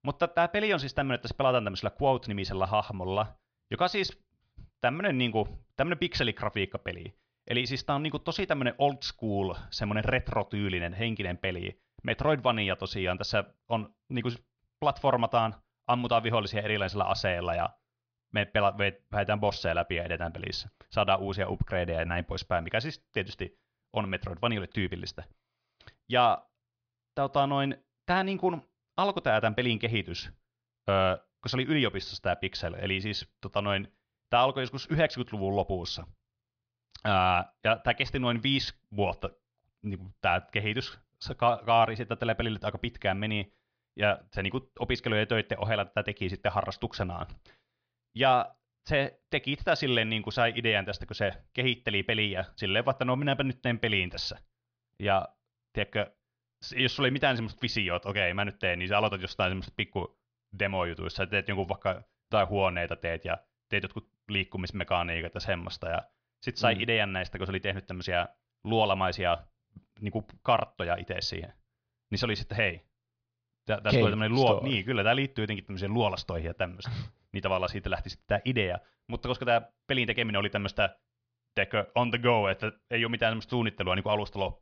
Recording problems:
high frequencies cut off; noticeable; nothing above 5.5 kHz

